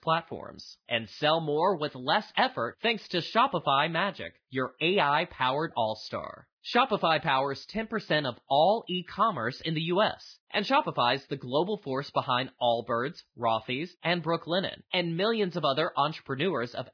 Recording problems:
garbled, watery; badly; nothing above 5 kHz
high frequencies cut off; slight

